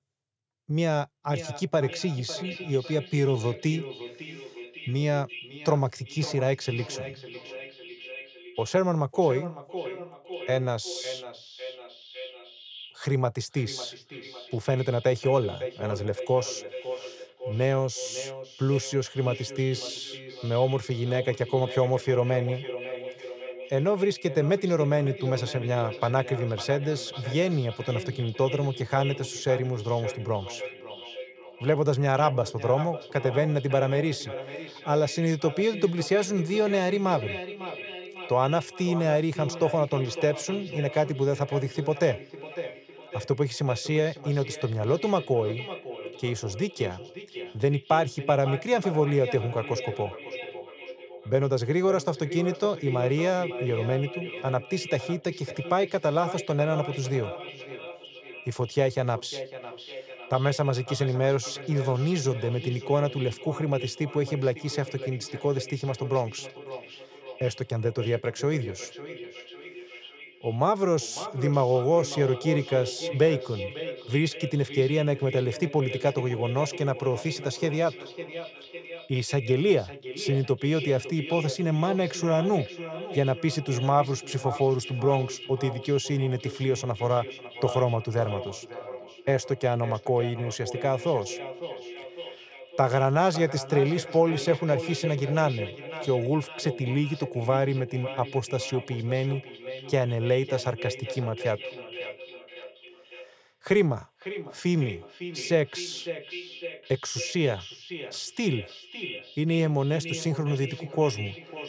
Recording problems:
echo of what is said; strong; throughout; 550 ms later, 10 dB below the speech
high frequencies cut off; noticeable; nothing above 8 kHz

